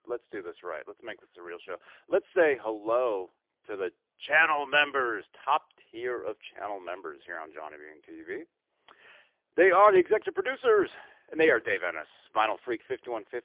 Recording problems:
phone-call audio; poor line; nothing above 3 kHz

